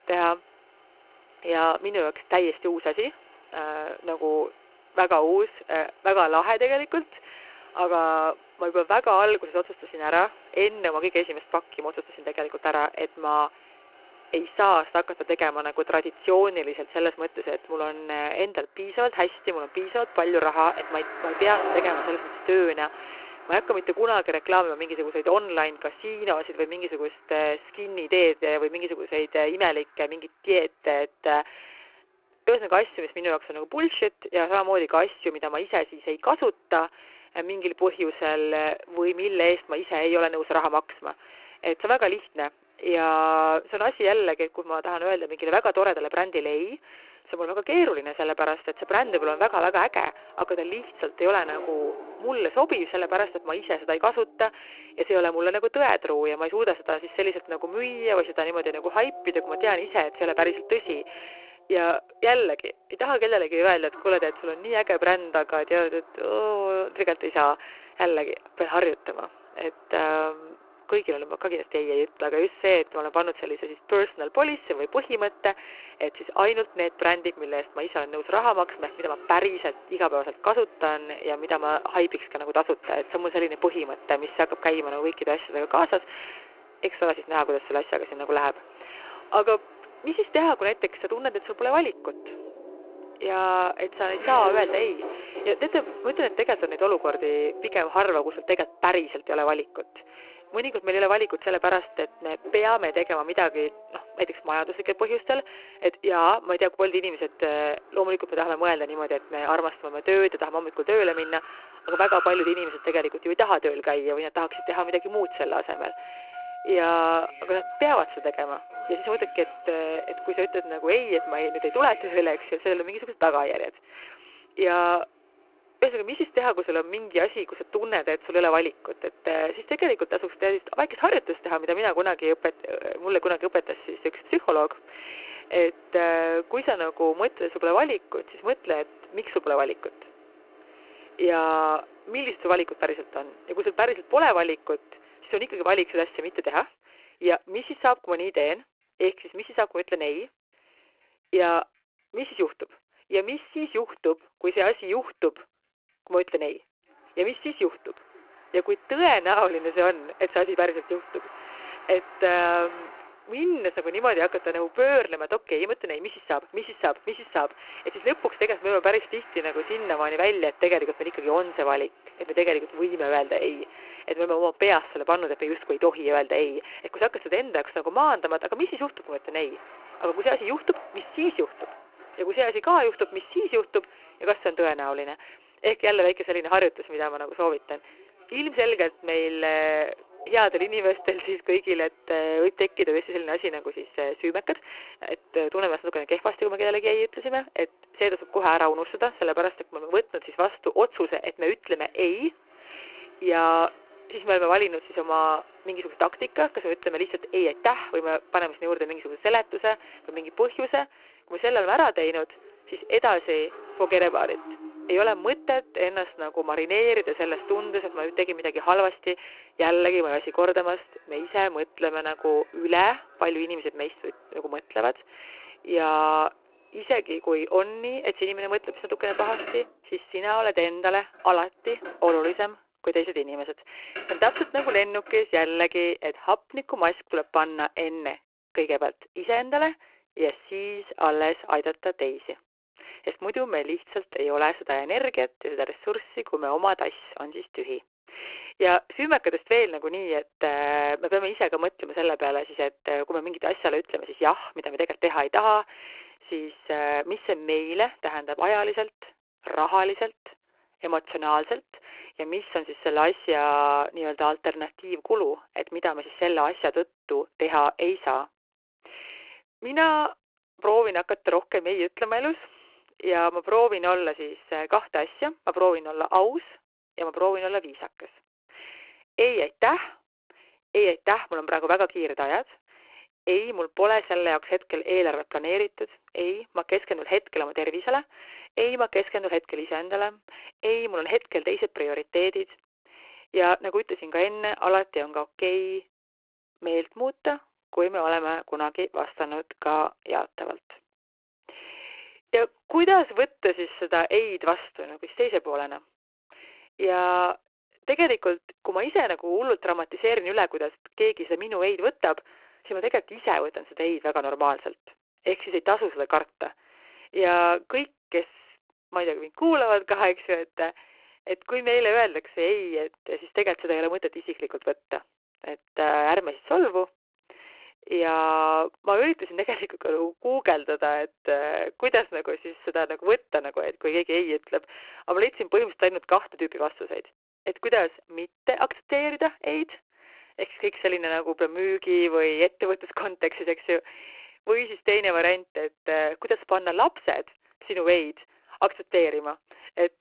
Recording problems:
phone-call audio
traffic noise; noticeable; until 3:57; 15 dB below the speech

